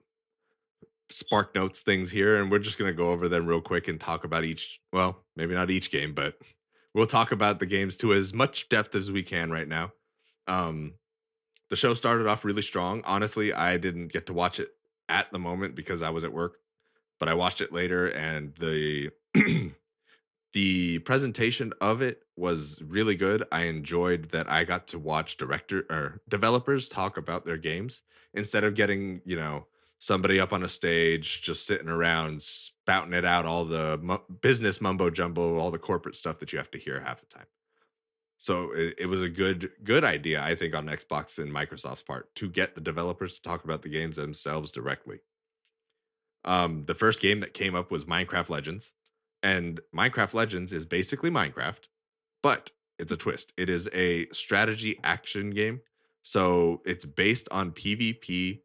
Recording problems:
high frequencies cut off; severe; nothing above 4 kHz

